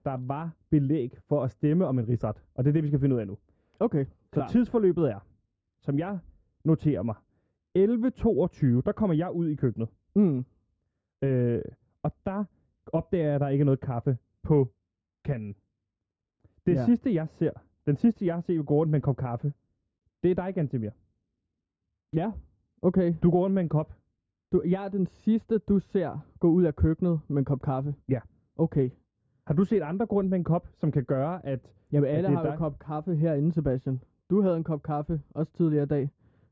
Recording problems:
high frequencies cut off; noticeable; nothing above 8 kHz
muffled; very slightly; fading above 1 kHz

